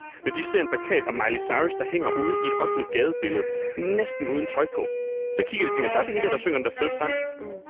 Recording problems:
phone-call audio; poor line; nothing above 3 kHz
muffled; very slightly; fading above 2.5 kHz
background music; loud; throughout; 4 dB below the speech
animal sounds; noticeable; throughout; 20 dB below the speech

